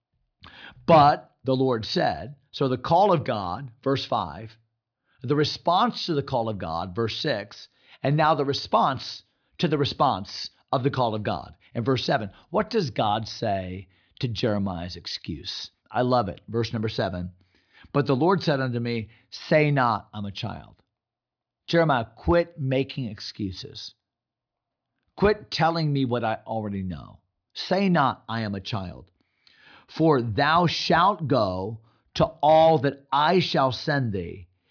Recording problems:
high frequencies cut off; noticeable; nothing above 5.5 kHz

